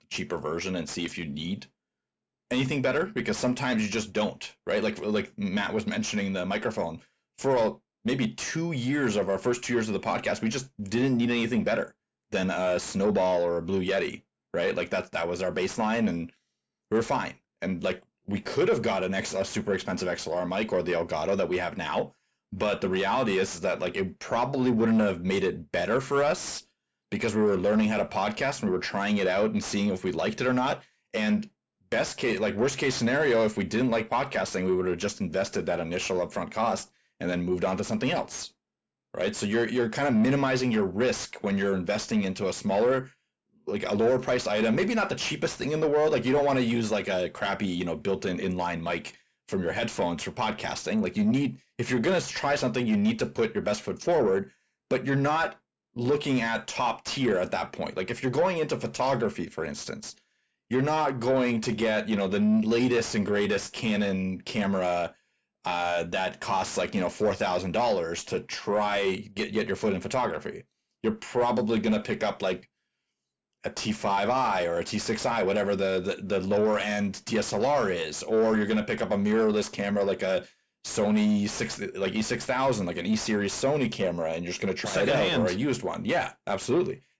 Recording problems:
high frequencies cut off; noticeable; nothing above 8 kHz
distortion; slight; 10 dB below the speech

